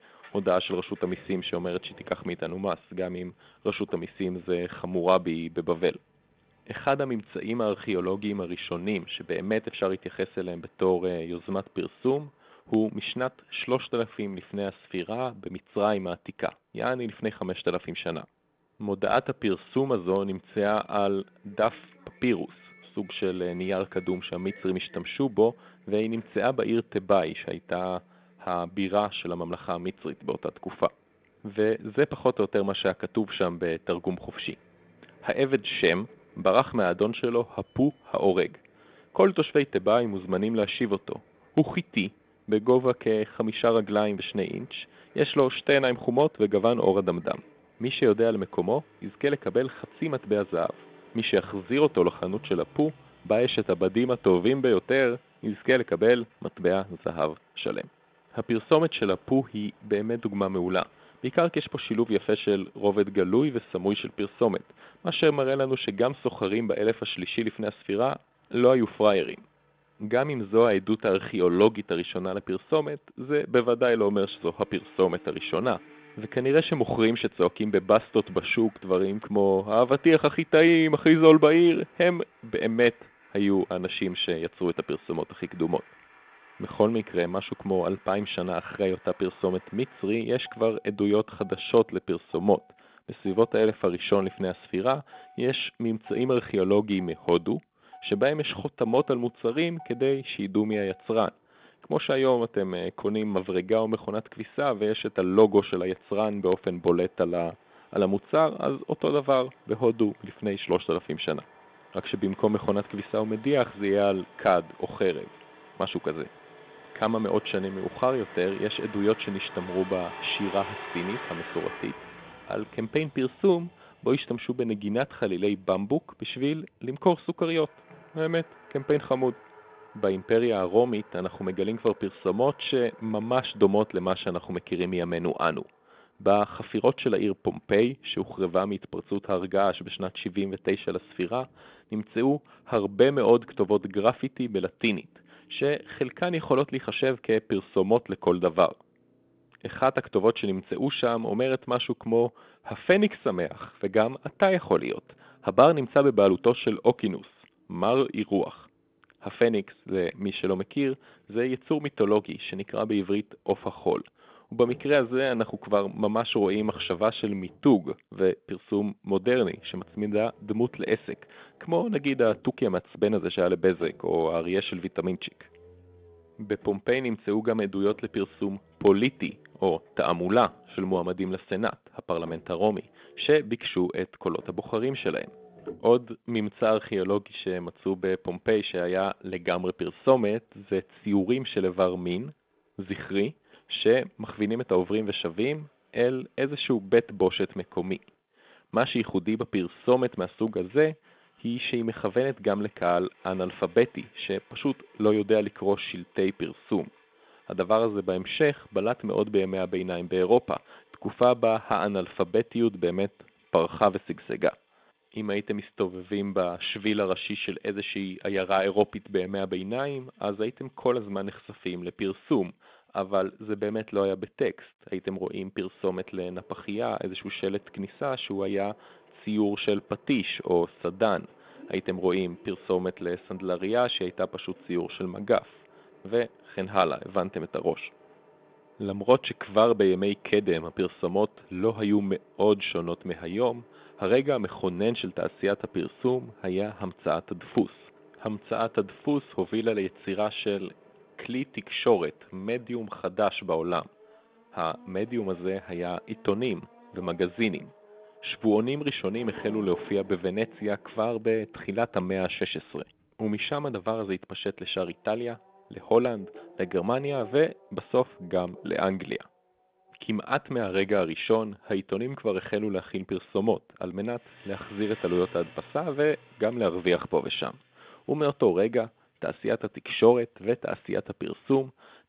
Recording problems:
phone-call audio
traffic noise; faint; throughout; 25 dB below the speech

